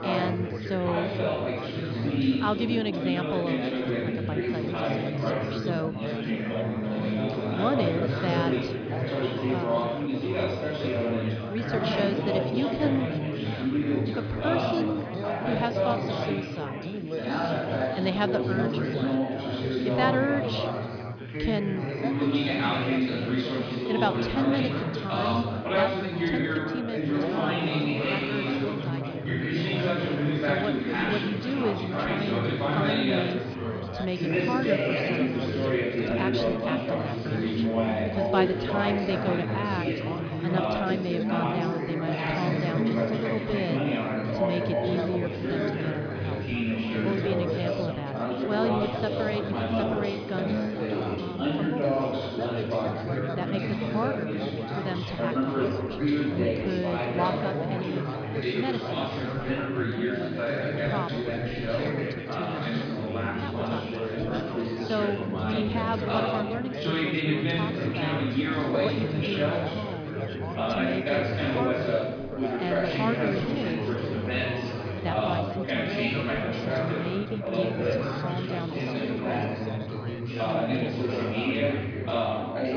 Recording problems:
high frequencies cut off; noticeable; nothing above 5.5 kHz
chatter from many people; very loud; throughout; 5 dB above the speech

